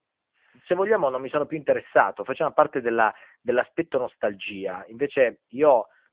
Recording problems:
phone-call audio

